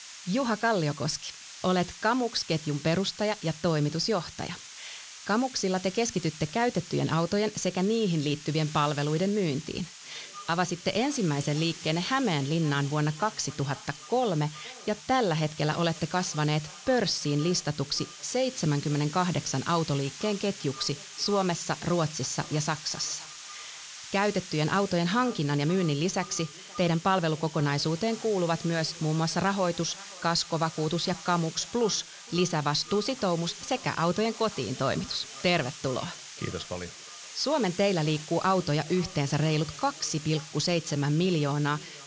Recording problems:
high frequencies cut off; noticeable; nothing above 8 kHz
echo of what is said; faint; from 10 s on; 530 ms later, 20 dB below the speech
hiss; noticeable; throughout; 15 dB below the speech

